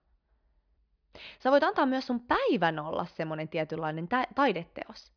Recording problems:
high frequencies cut off; noticeable; nothing above 5.5 kHz

